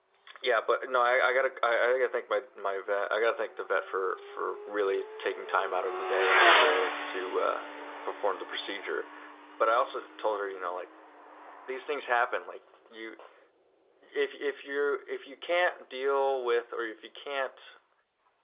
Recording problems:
phone-call audio
traffic noise; very loud; throughout; 2 dB above the speech

